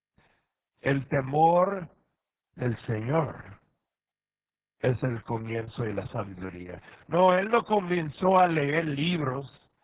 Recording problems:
garbled, watery; badly; nothing above 3.5 kHz
muffled; very slightly; fading above 2 kHz
high frequencies cut off; slight

